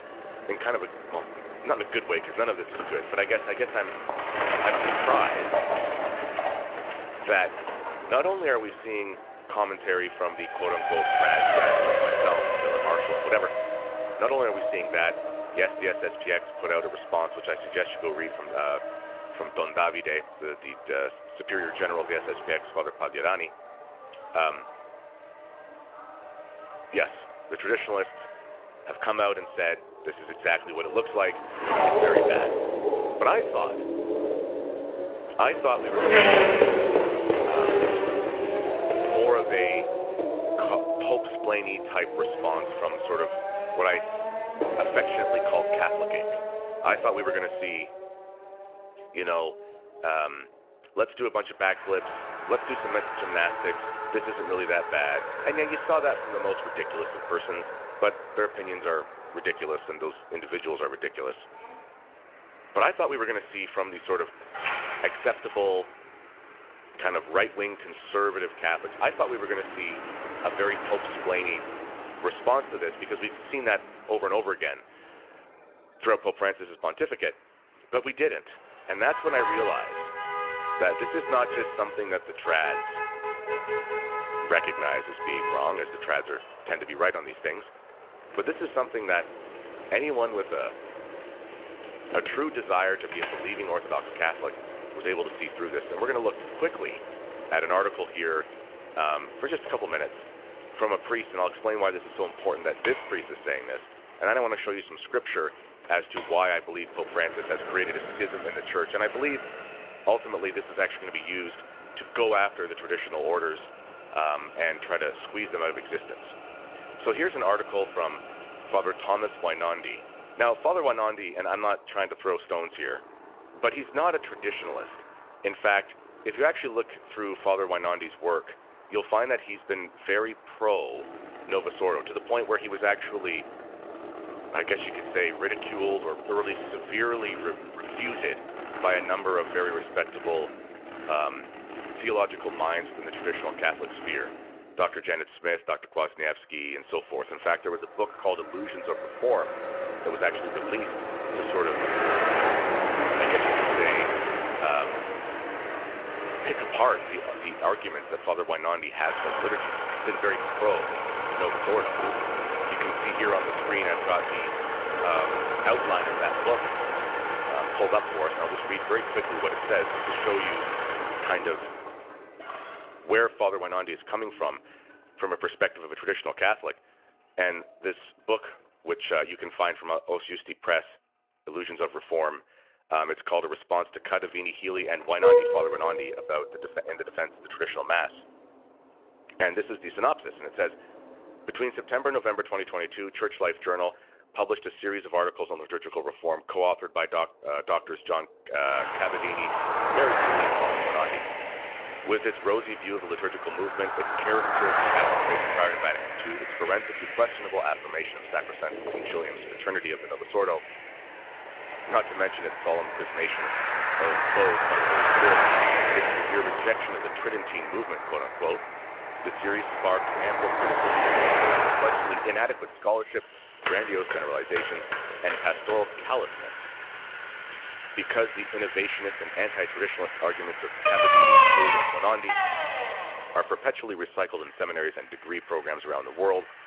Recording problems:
phone-call audio
traffic noise; very loud; throughout; 1 dB above the speech

